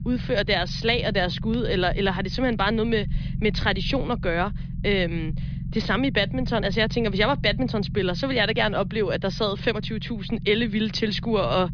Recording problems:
high frequencies cut off; noticeable; nothing above 5.5 kHz
low rumble; noticeable; throughout; 20 dB below the speech

